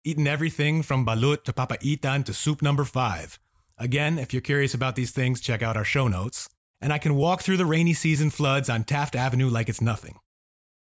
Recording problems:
high frequencies cut off; noticeable; nothing above 8 kHz

